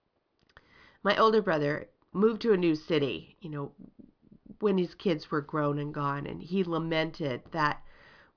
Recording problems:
high frequencies cut off; noticeable; nothing above 5.5 kHz

